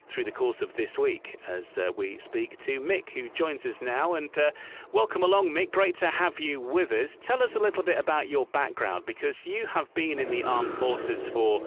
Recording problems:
phone-call audio
traffic noise; noticeable; throughout; 10 dB below the speech

